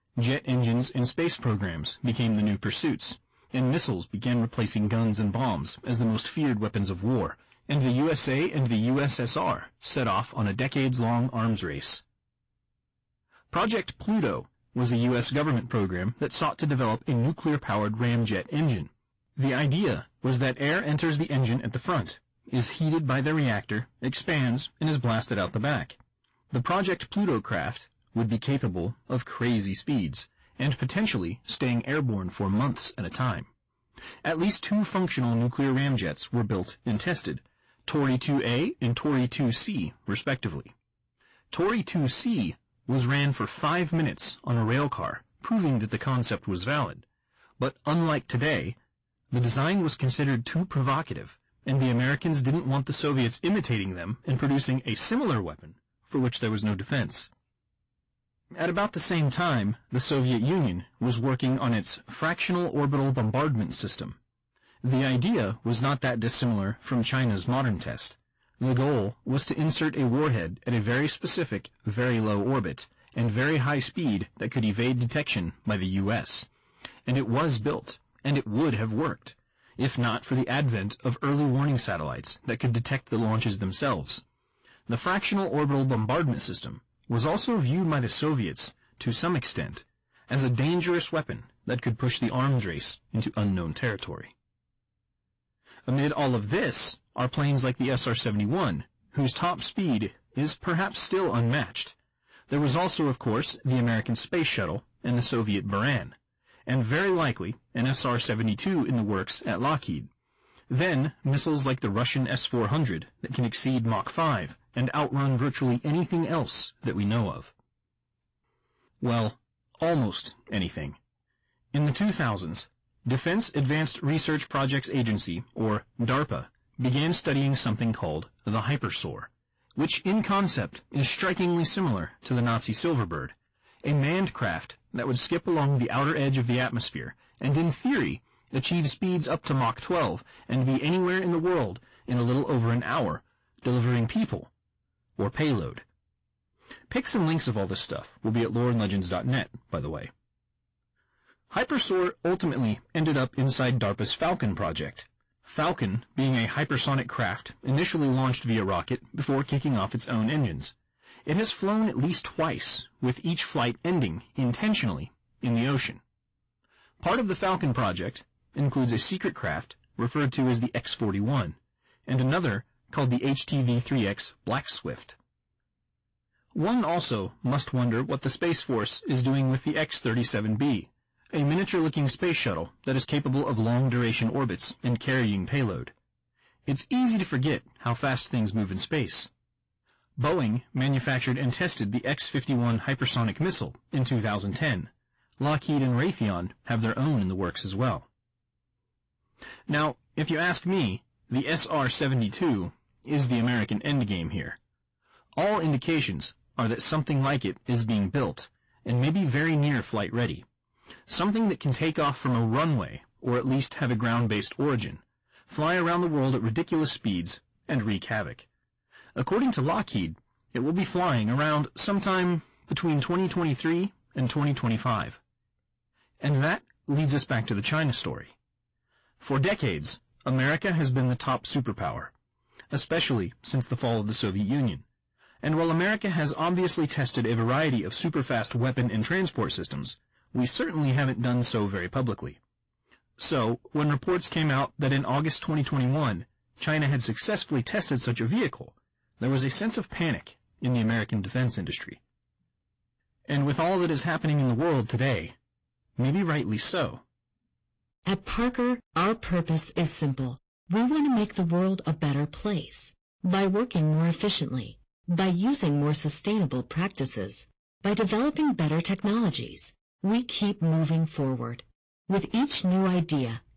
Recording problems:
high frequencies cut off; severe; nothing above 4 kHz
distortion; slight; 14% of the sound clipped
garbled, watery; slightly

